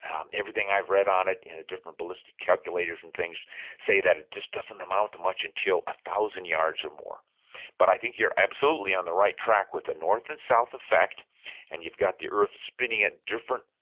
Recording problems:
phone-call audio; poor line; nothing above 3 kHz

